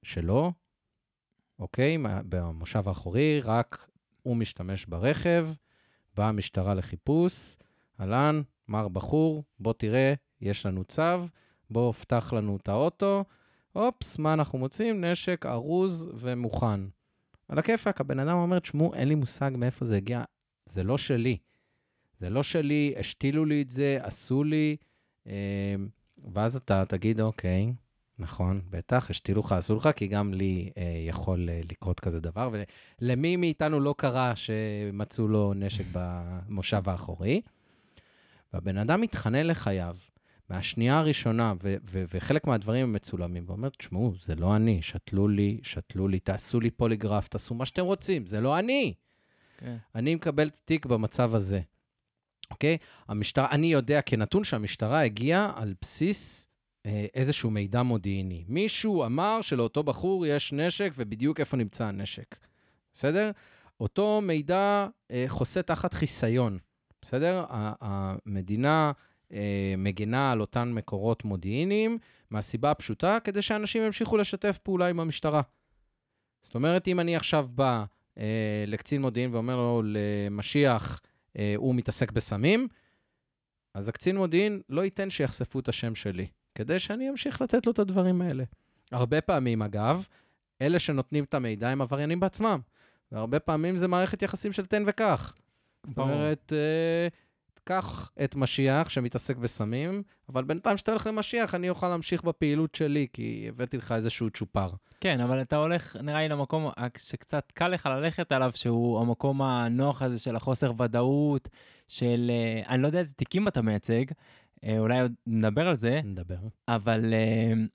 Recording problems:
high frequencies cut off; severe; nothing above 4 kHz

